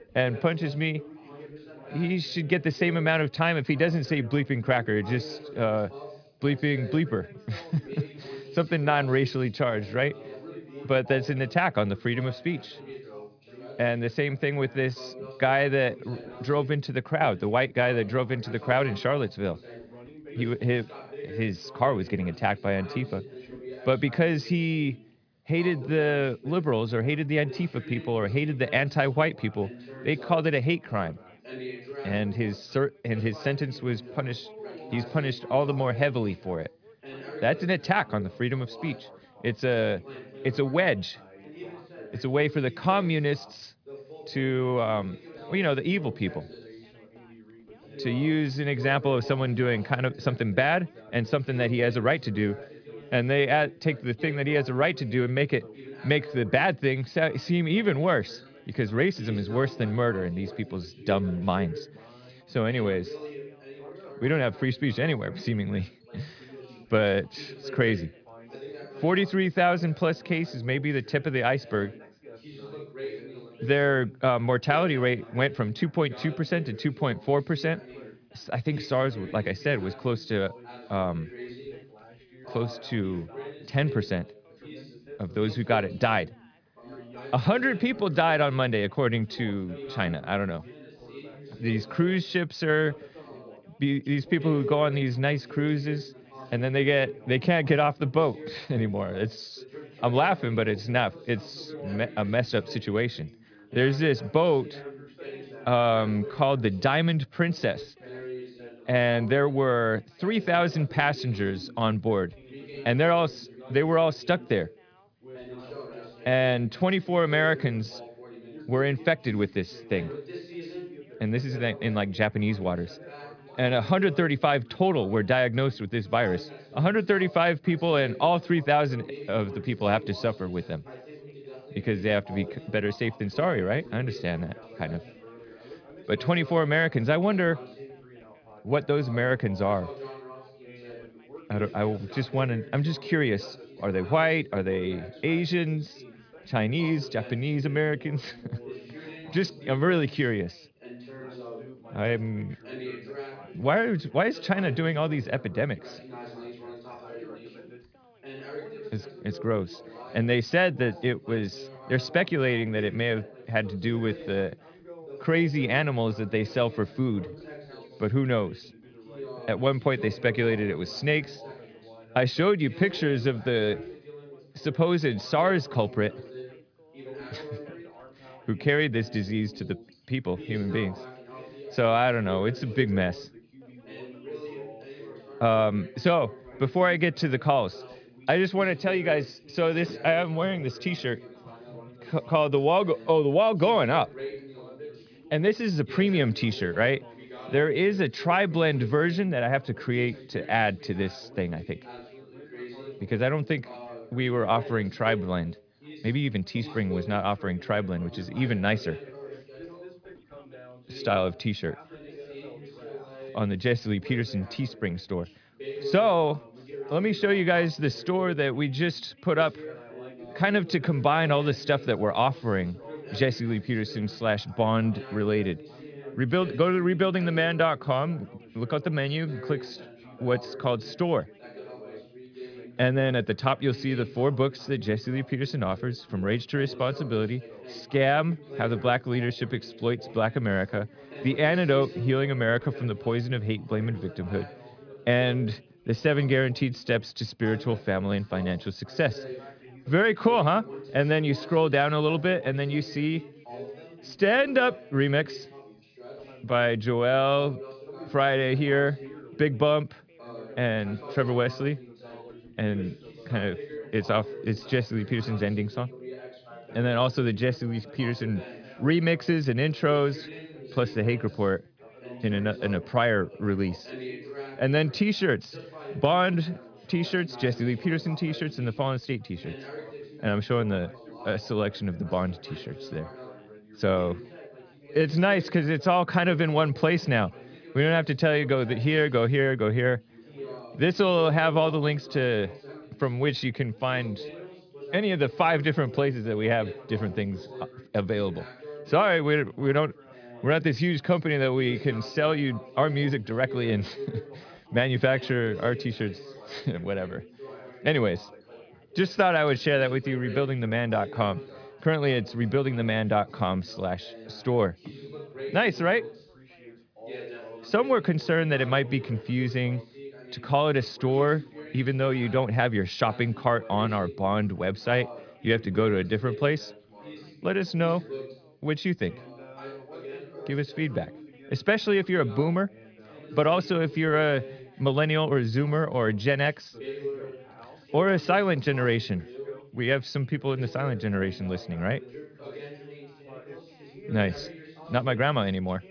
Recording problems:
high frequencies cut off; noticeable; nothing above 5.5 kHz
background chatter; noticeable; throughout; 3 voices, 15 dB below the speech

